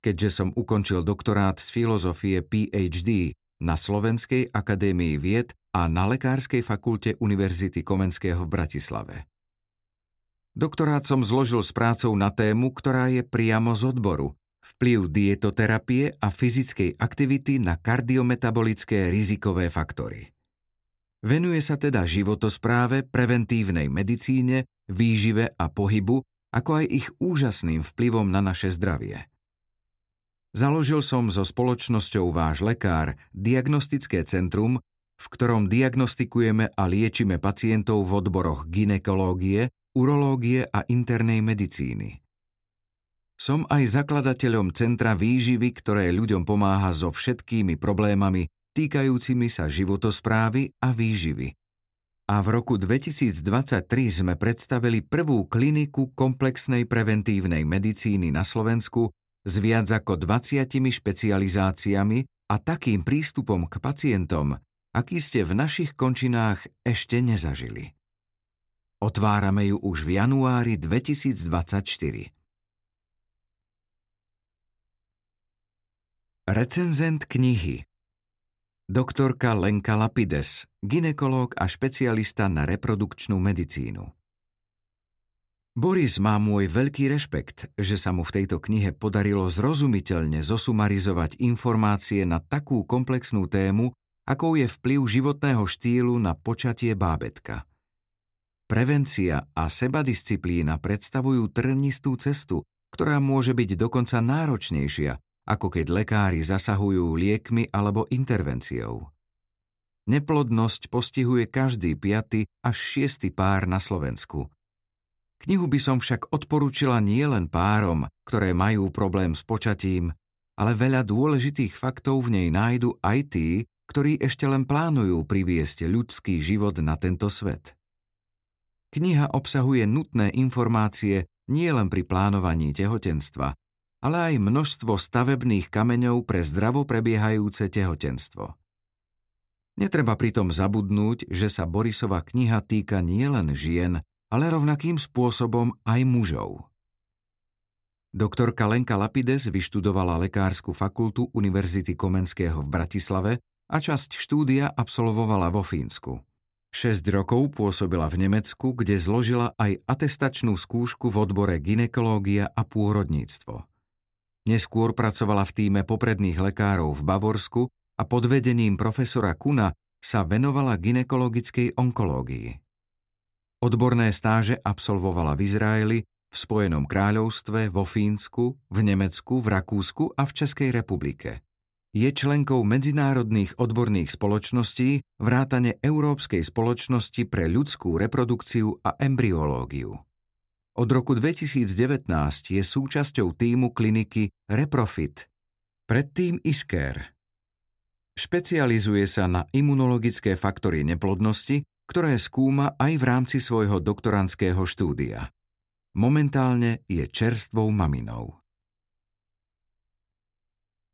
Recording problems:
high frequencies cut off; severe; nothing above 4 kHz

